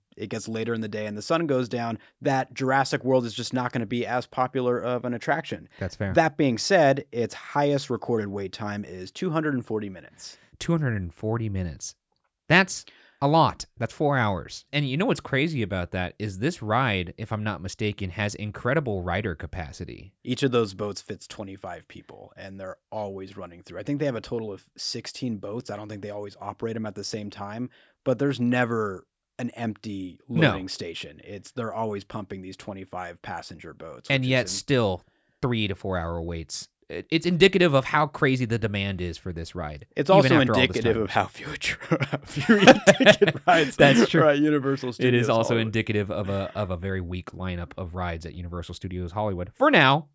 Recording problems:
high frequencies cut off; noticeable; nothing above 8 kHz

